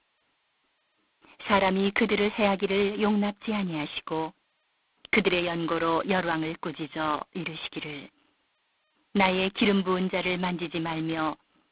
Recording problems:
phone-call audio; poor line; nothing above 4 kHz

